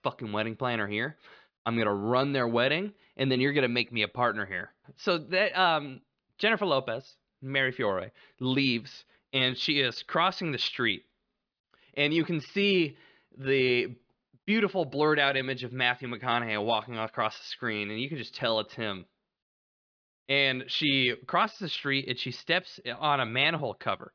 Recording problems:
high frequencies cut off; noticeable; nothing above 5.5 kHz

